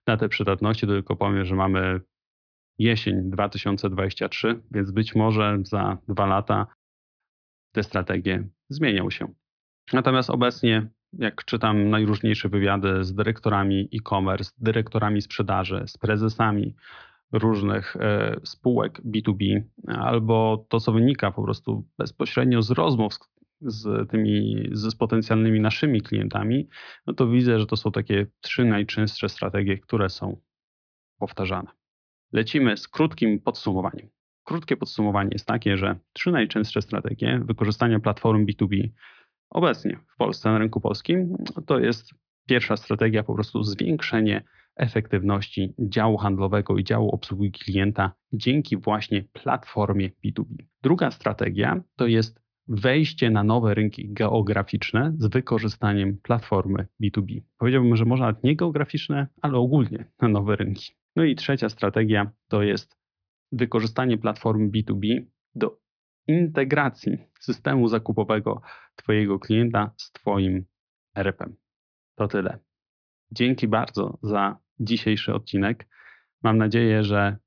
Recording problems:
high frequencies cut off; noticeable; nothing above 5.5 kHz

